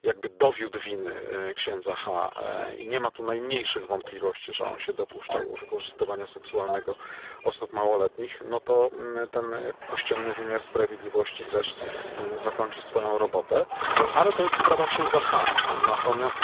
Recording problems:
phone-call audio; poor line; nothing above 3.5 kHz
traffic noise; very loud; throughout; 2 dB above the speech
dog barking; noticeable; from 9.5 to 14 s; peak 8 dB below the speech

